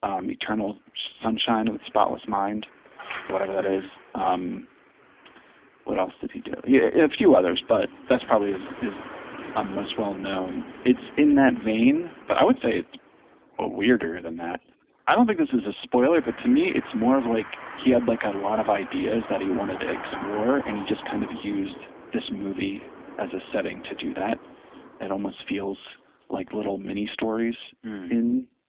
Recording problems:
phone-call audio; poor line; nothing above 3.5 kHz
traffic noise; noticeable; throughout; 15 dB below the speech

